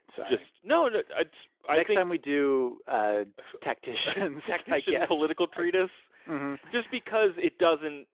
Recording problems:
phone-call audio; nothing above 3.5 kHz

